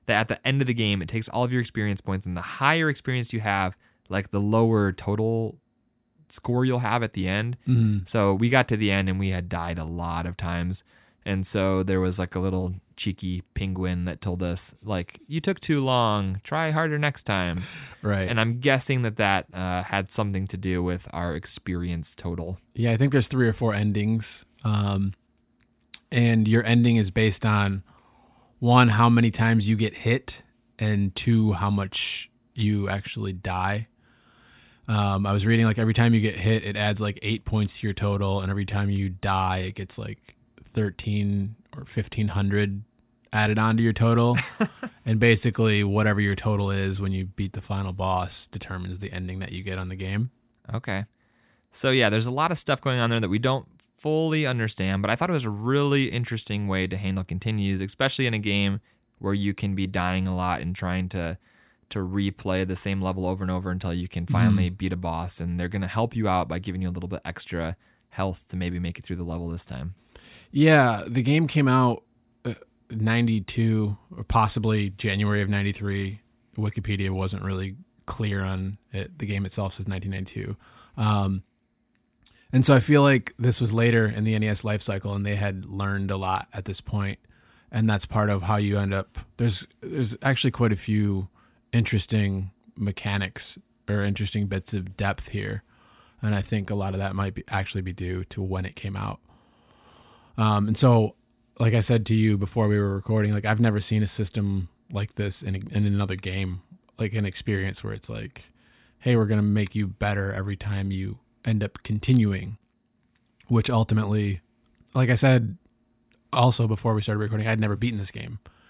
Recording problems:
high frequencies cut off; severe; nothing above 4 kHz

